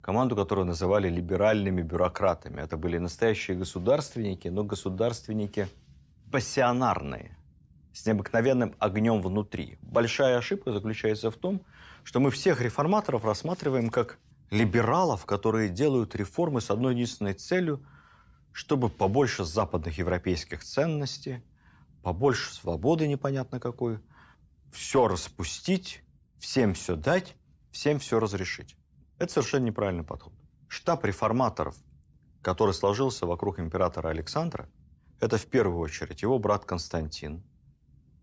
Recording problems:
high frequencies cut off; noticeable; nothing above 8 kHz

